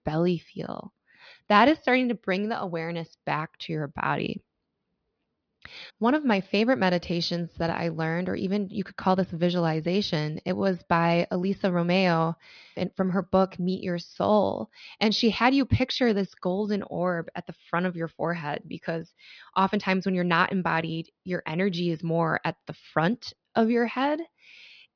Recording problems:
high frequencies cut off; noticeable; nothing above 5.5 kHz

